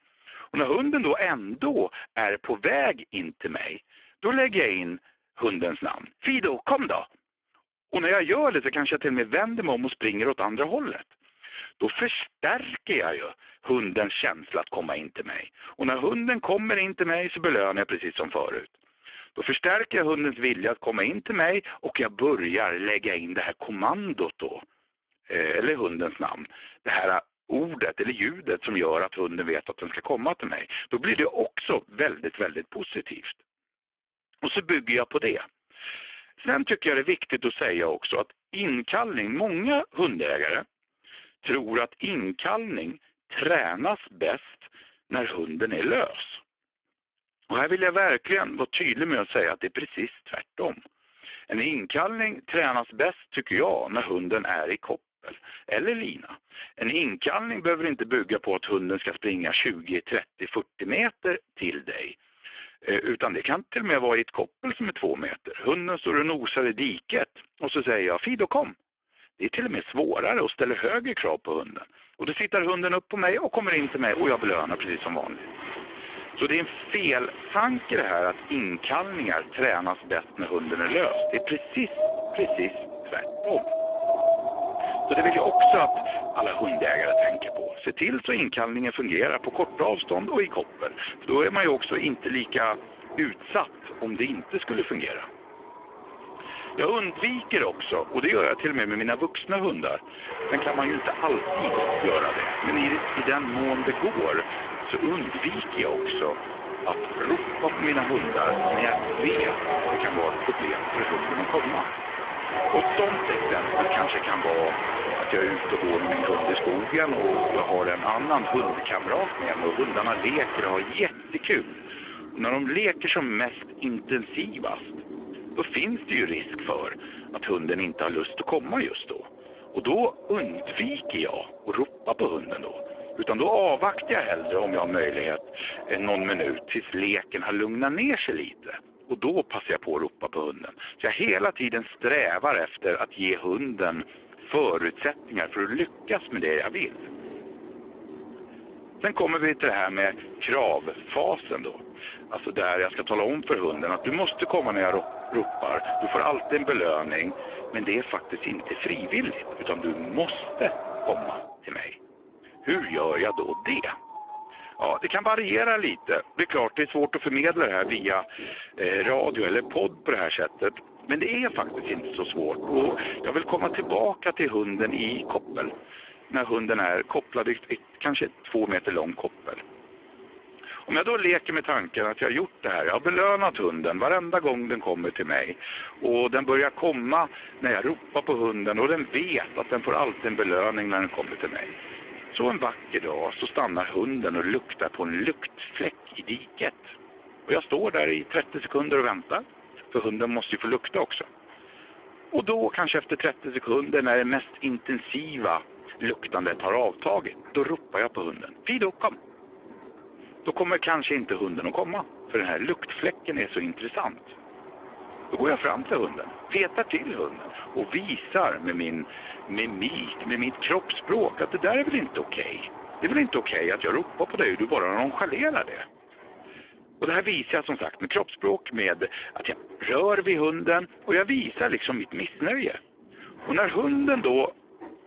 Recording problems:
phone-call audio; poor line
wind in the background; loud; from 1:14 on; 6 dB below the speech

